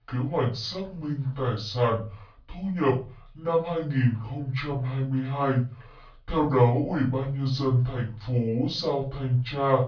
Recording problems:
off-mic speech; far
wrong speed and pitch; too slow and too low; 0.6 times normal speed
high frequencies cut off; noticeable; nothing above 5.5 kHz
room echo; slight; dies away in 0.3 s

